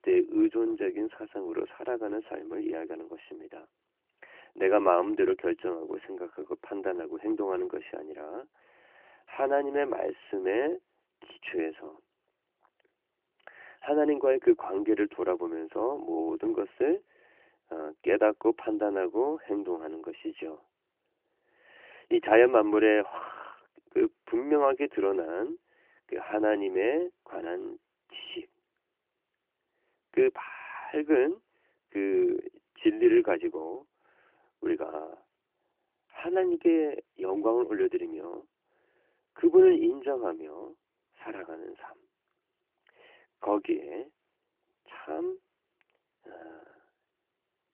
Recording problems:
phone-call audio; nothing above 3 kHz

